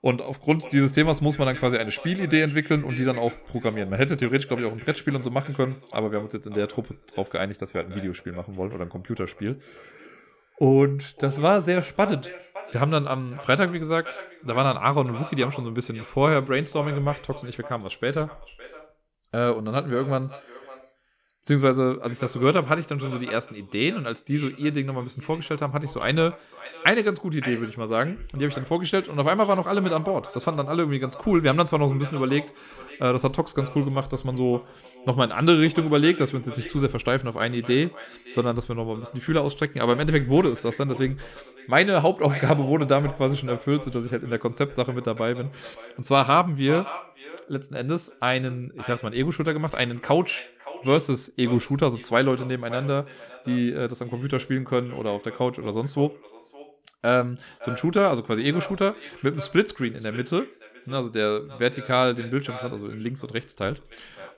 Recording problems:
high frequencies cut off; severe; nothing above 4 kHz
echo of what is said; noticeable; throughout; 560 ms later, 15 dB below the speech

